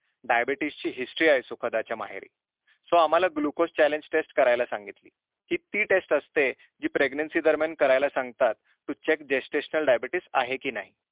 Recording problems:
phone-call audio; poor line

